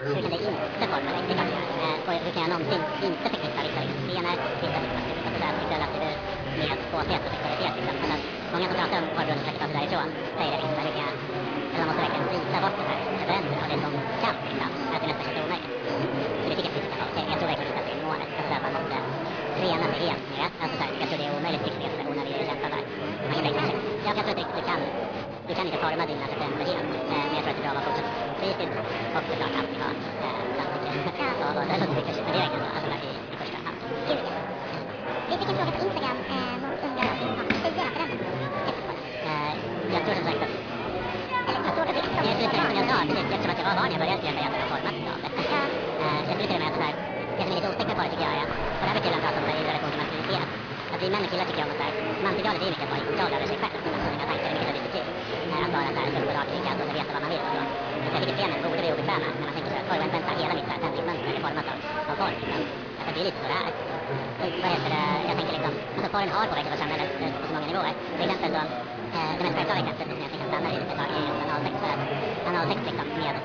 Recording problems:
wrong speed and pitch; too fast and too high; 1.5 times normal speed
high frequencies cut off; noticeable; nothing above 5.5 kHz
garbled, watery; slightly
chatter from many people; loud; throughout; as loud as the speech
rain or running water; faint; throughout; 25 dB below the speech

